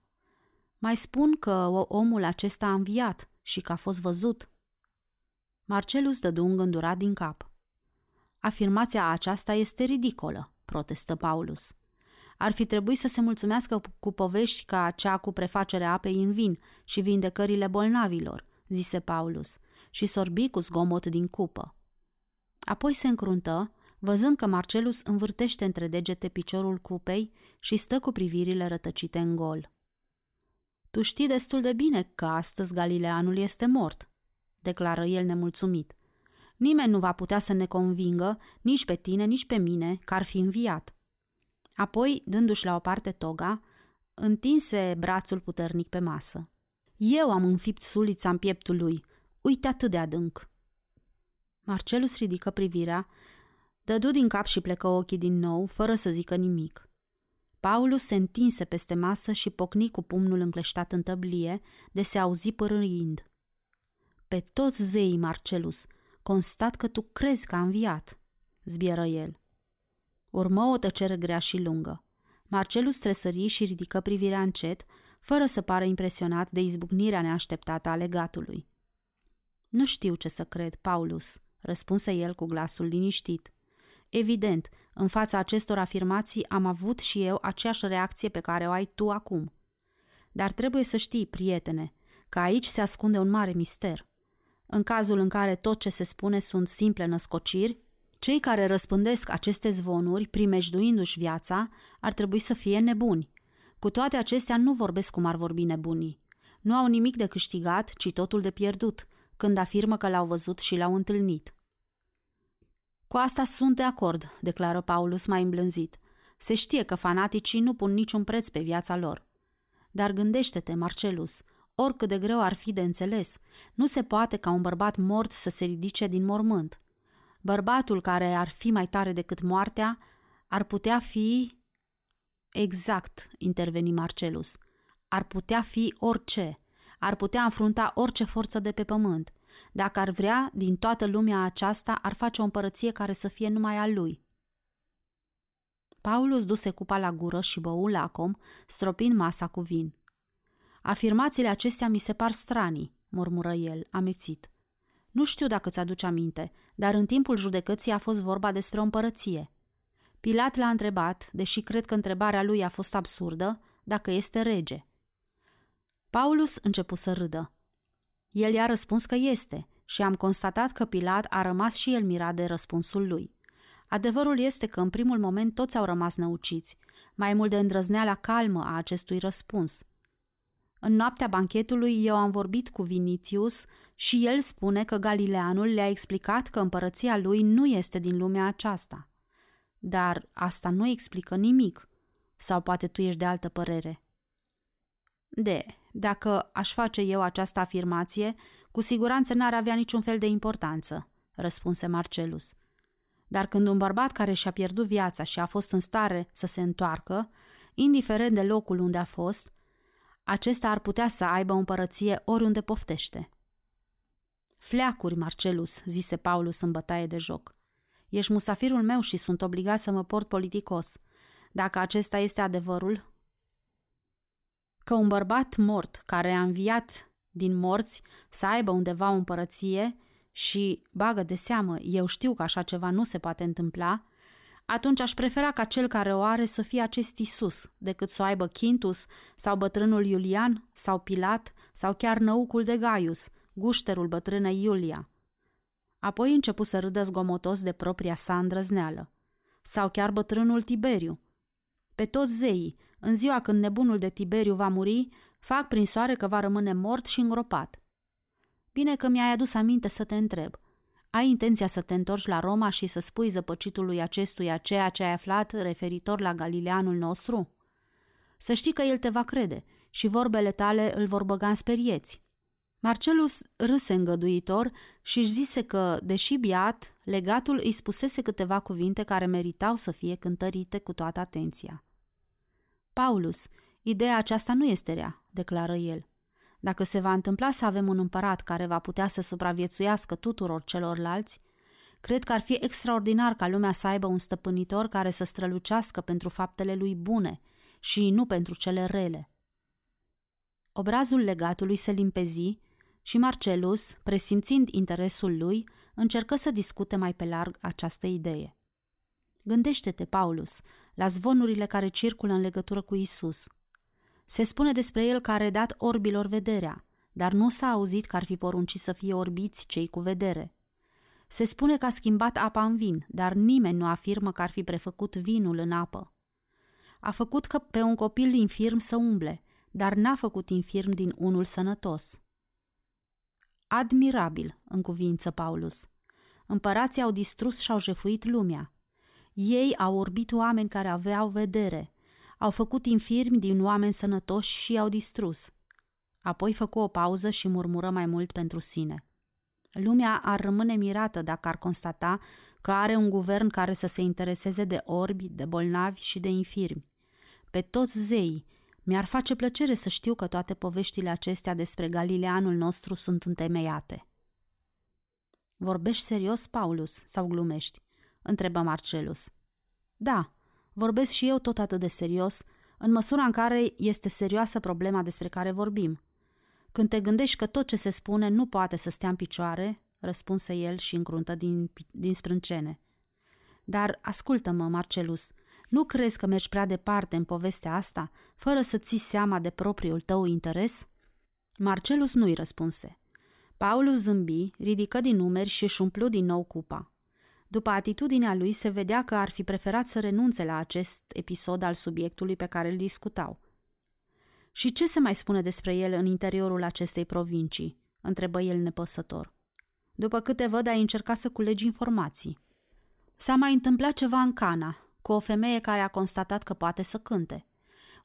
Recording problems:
high frequencies cut off; severe; nothing above 4 kHz

